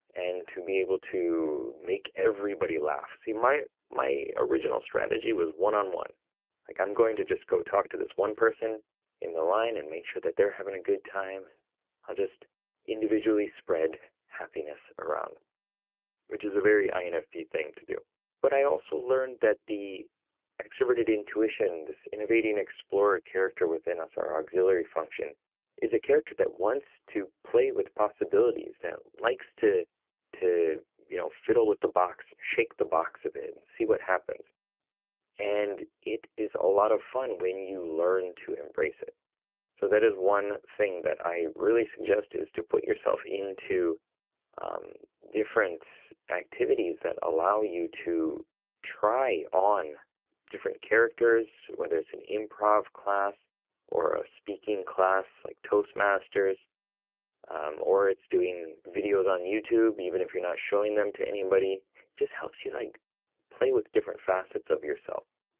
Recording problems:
phone-call audio; poor line

